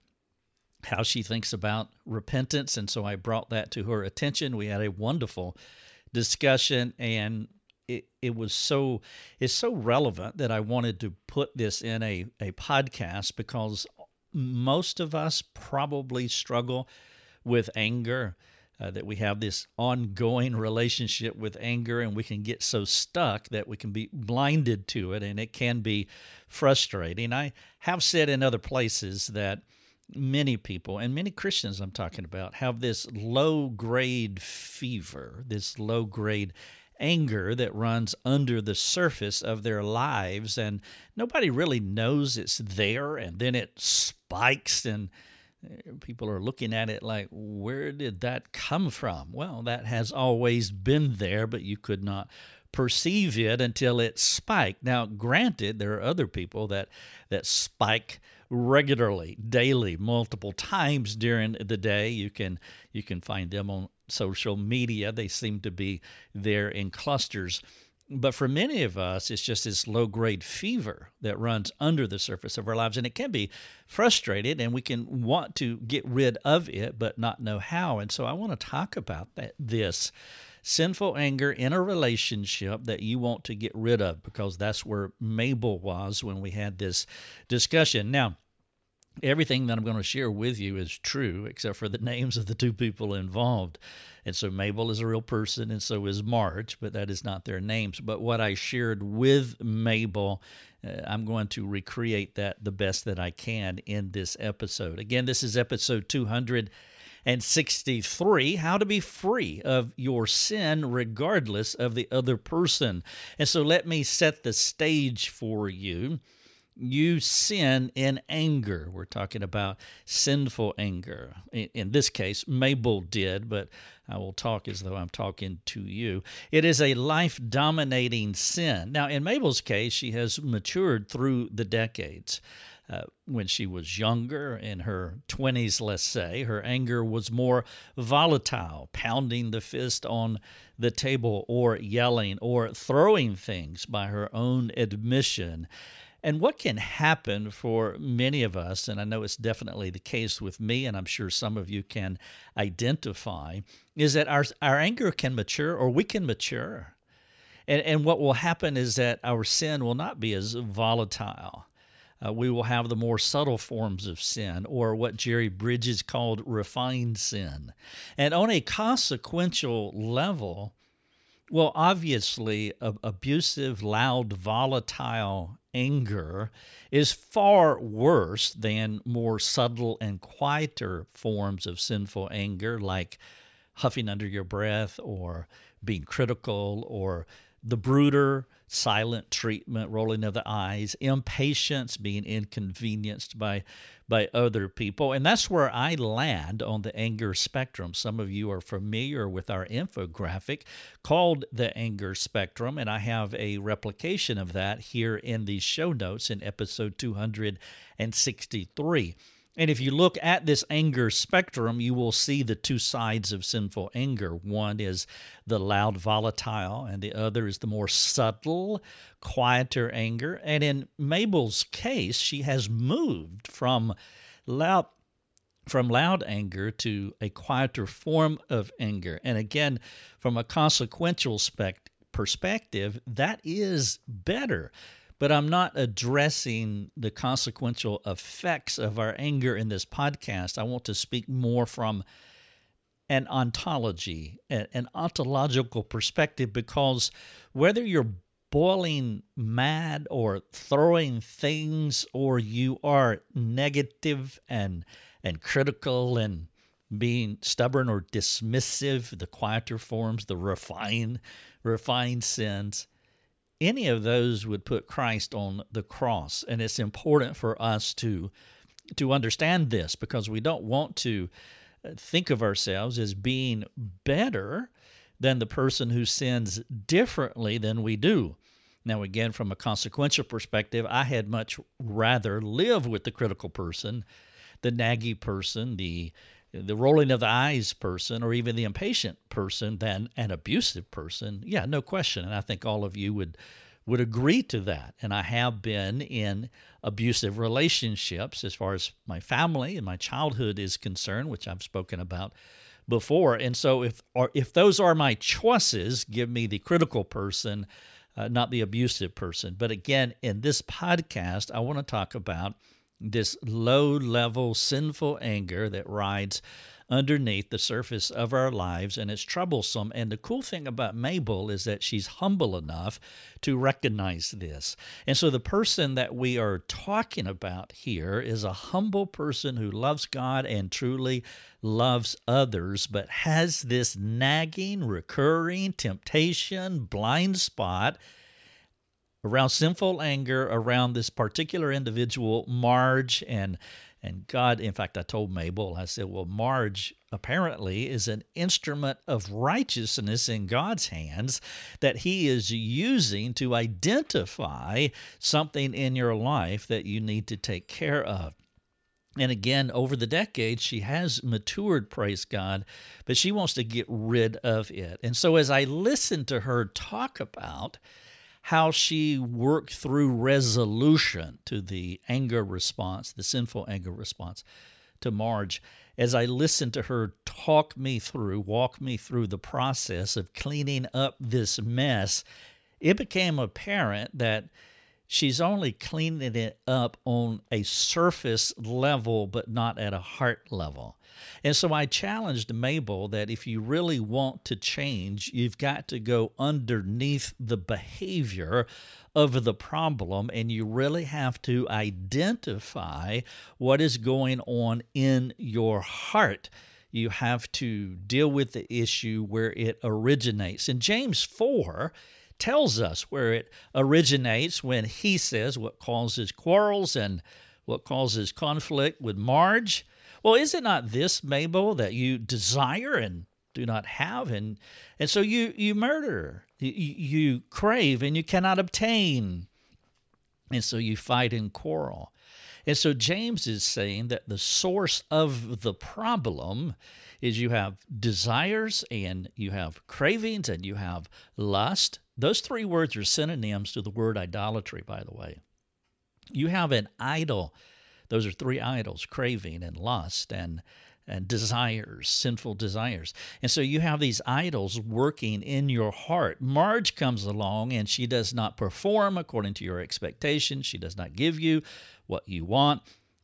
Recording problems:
high frequencies cut off; noticeable; nothing above 8 kHz

